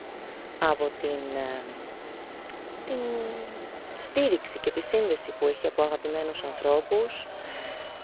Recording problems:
phone-call audio; poor line; nothing above 4 kHz
traffic noise; noticeable; throughout; 10 dB below the speech

